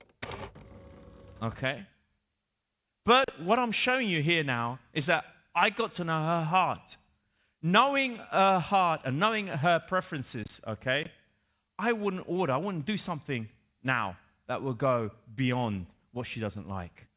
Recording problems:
high frequencies cut off; severe; nothing above 4 kHz
keyboard typing; faint; until 1.5 s; peak 10 dB below the speech

